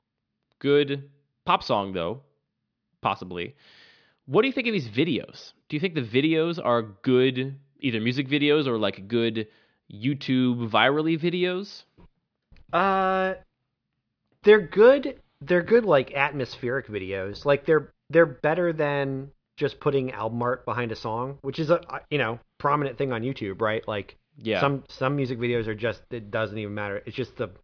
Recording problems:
high frequencies cut off; noticeable; nothing above 5.5 kHz

